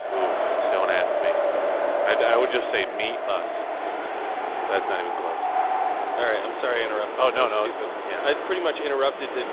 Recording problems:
phone-call audio; nothing above 3.5 kHz
wind in the background; loud; throughout; as loud as the speech

